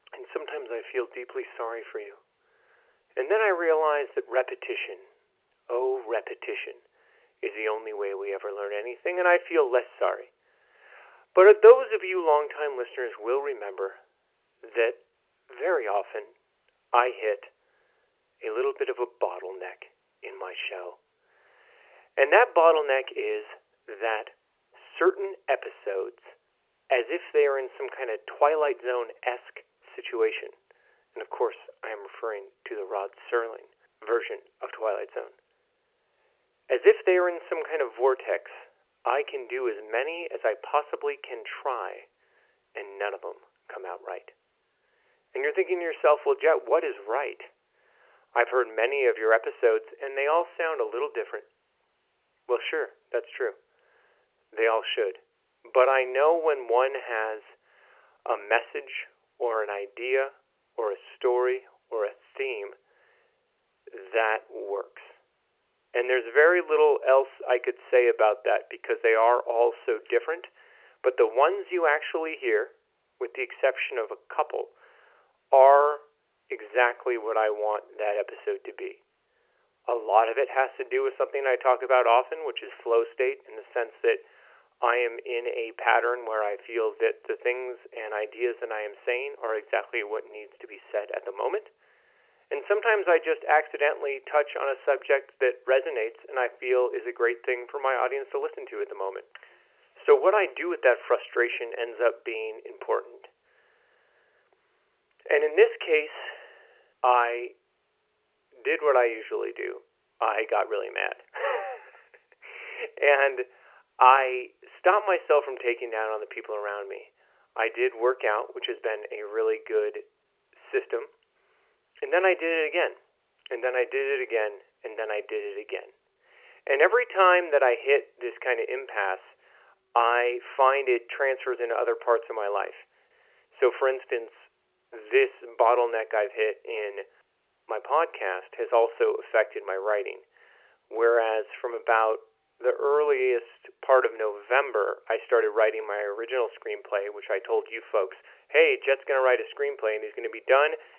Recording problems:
phone-call audio

